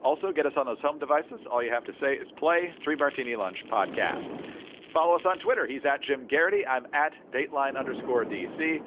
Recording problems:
phone-call audio; nothing above 3.5 kHz
wind noise on the microphone; occasional gusts; 20 dB below the speech
crackling; faint; from 2.5 to 5.5 s; 20 dB below the speech

